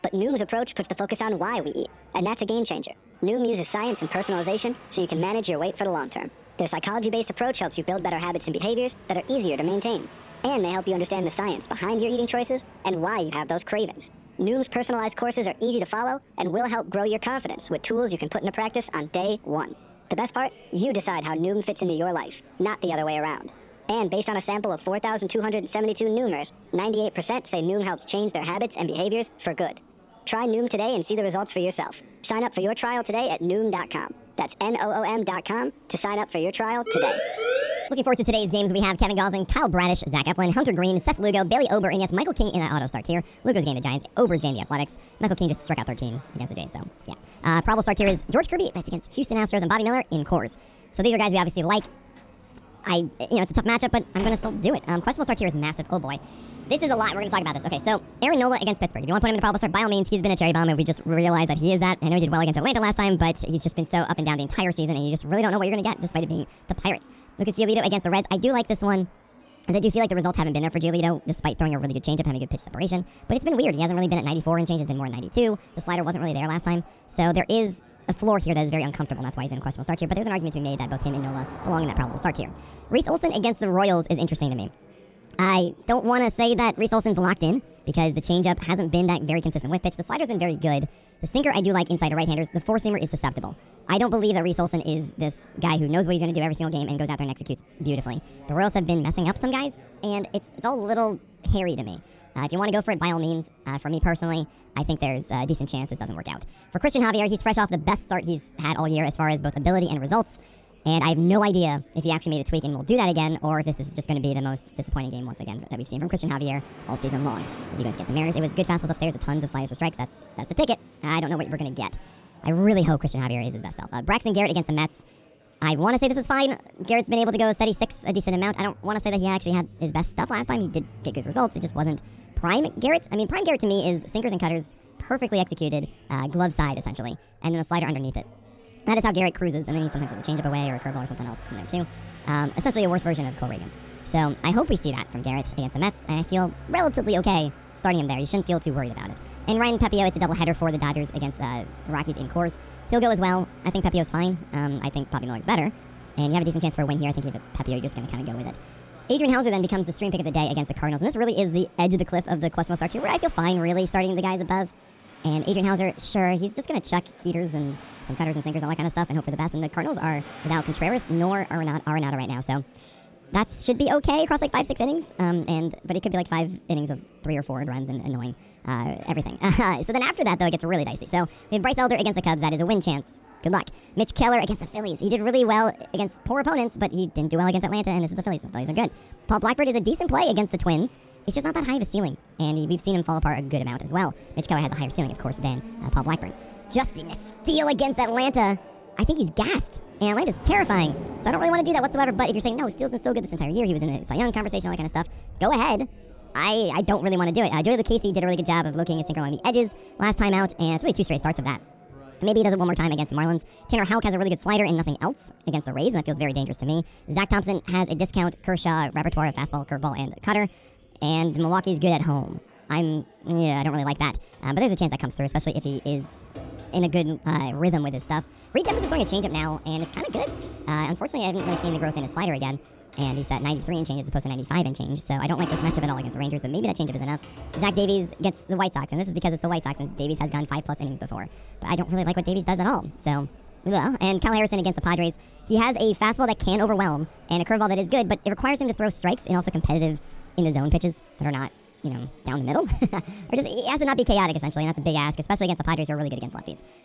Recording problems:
high frequencies cut off; severe; nothing above 4 kHz
wrong speed and pitch; too fast and too high; 1.5 times normal speed
traffic noise; noticeable; throughout; 20 dB below the speech
background chatter; faint; throughout; 4 voices, 30 dB below the speech
siren; loud; from 37 to 38 s; peak level with the speech
door banging; noticeable; from 48 to 55 s; peak 9 dB below the speech

